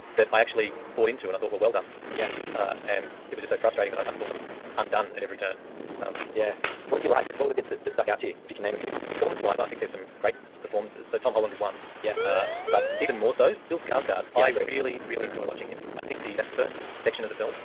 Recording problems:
distortion; heavy; 8 dB below the speech
wrong speed, natural pitch; too fast; 1.8 times normal speed
phone-call audio
rain or running water; noticeable; throughout; 20 dB below the speech
wind noise on the microphone; occasional gusts; 10 dB below the speech
door banging; noticeable; from 2 to 4.5 s; peak 9 dB below the speech
footsteps; noticeable; at 6 s; peak 6 dB below the speech
siren; noticeable; from 12 to 13 s; peak 1 dB below the speech

